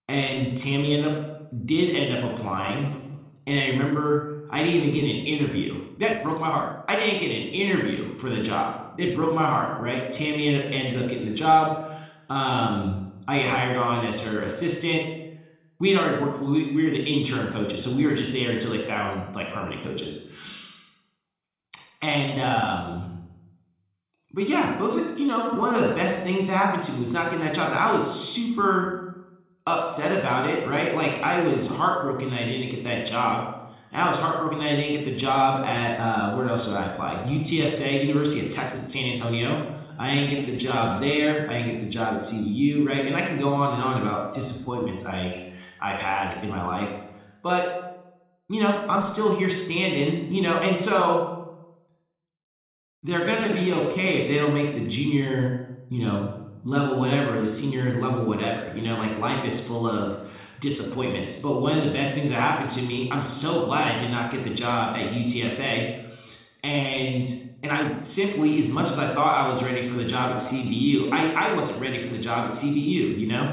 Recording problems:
high frequencies cut off; severe; nothing above 4 kHz
room echo; noticeable; dies away in 0.7 s
off-mic speech; somewhat distant
uneven, jittery; strongly; from 2 s to 1:11

